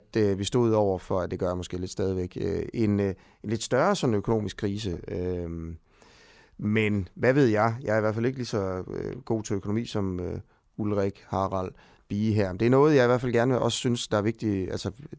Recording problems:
high frequencies cut off; noticeable; nothing above 8 kHz

